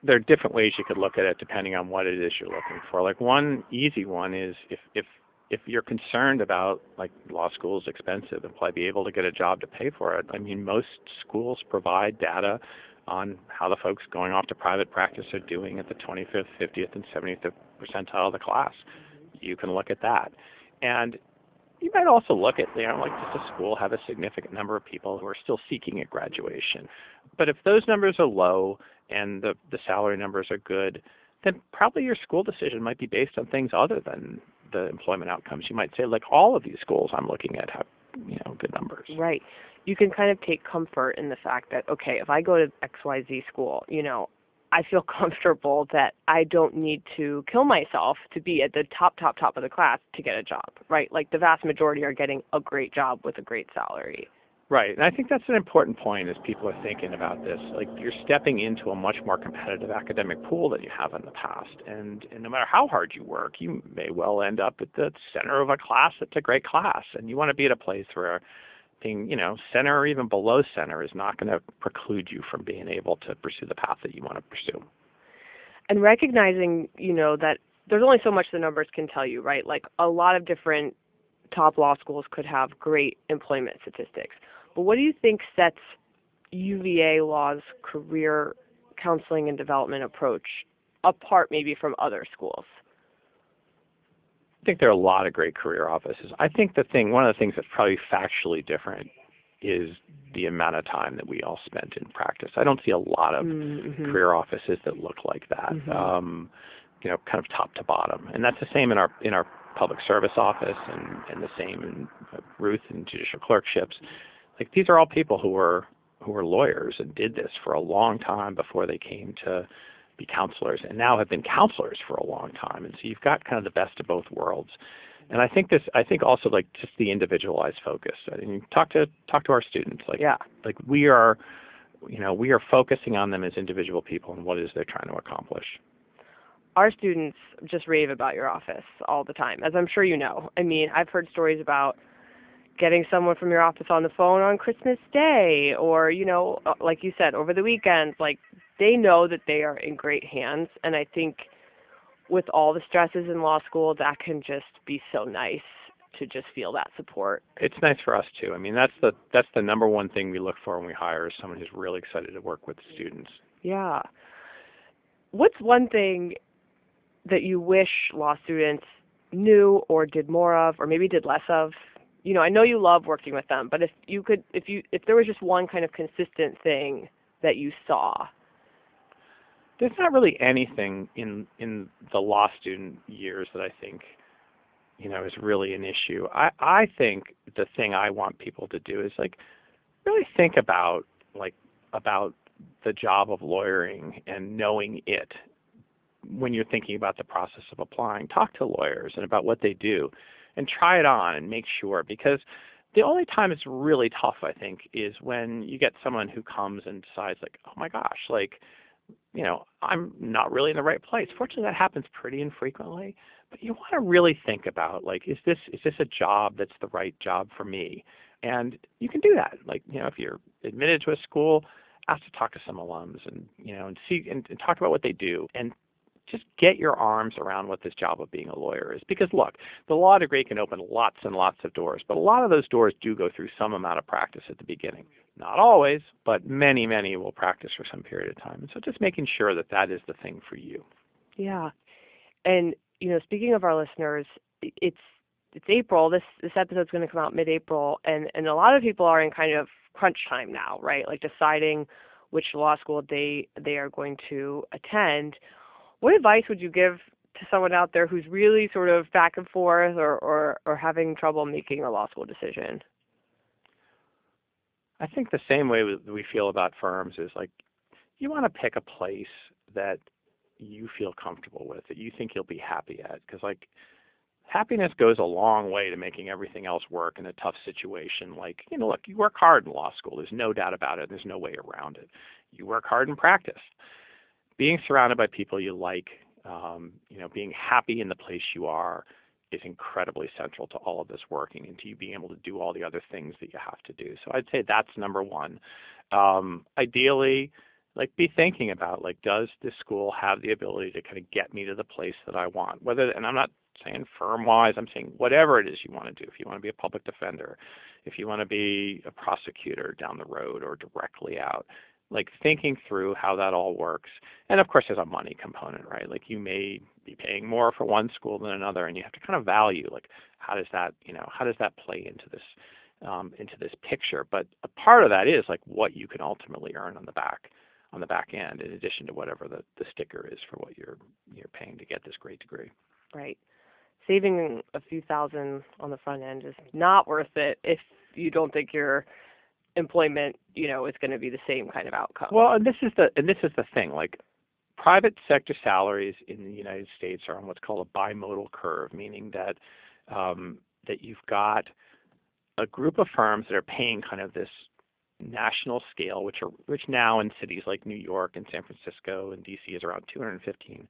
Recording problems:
phone-call audio; nothing above 3.5 kHz
traffic noise; faint; until 3:25; 25 dB below the speech

